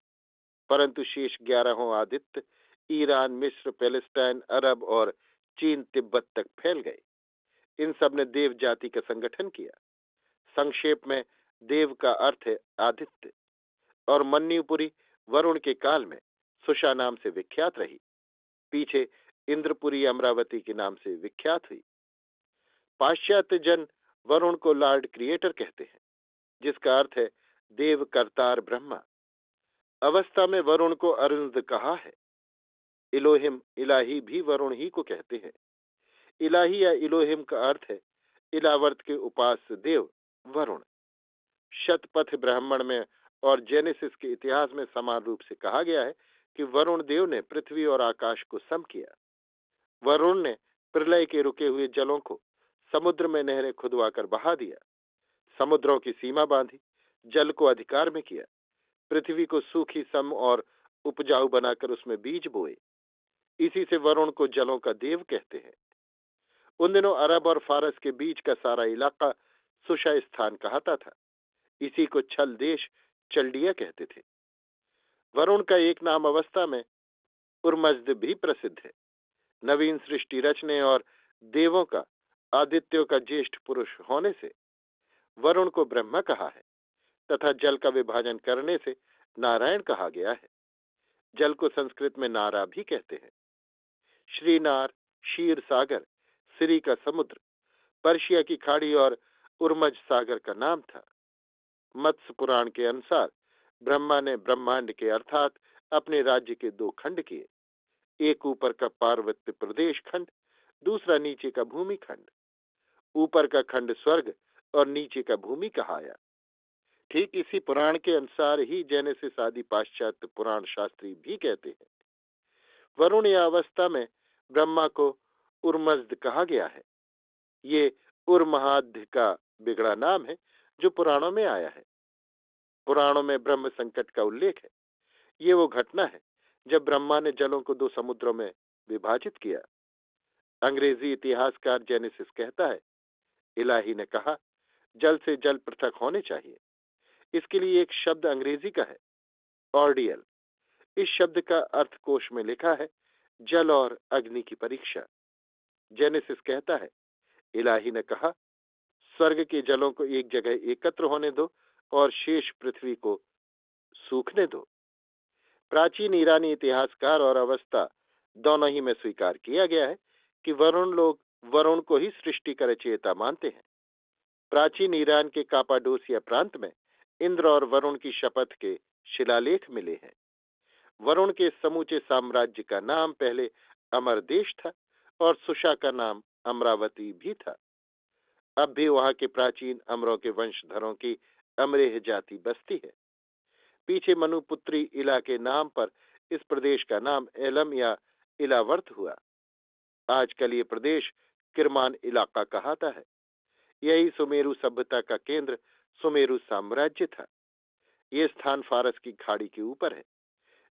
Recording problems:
phone-call audio; nothing above 3.5 kHz

